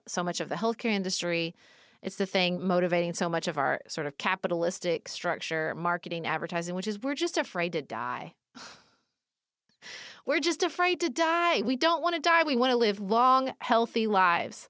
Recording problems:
high frequencies cut off; noticeable; nothing above 8 kHz

